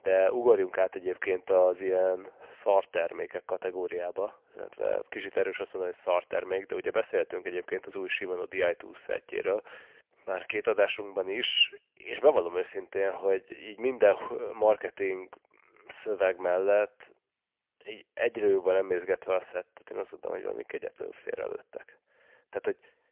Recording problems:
phone-call audio; poor line; nothing above 3 kHz

